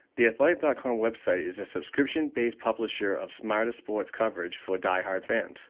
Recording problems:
phone-call audio; nothing above 3 kHz

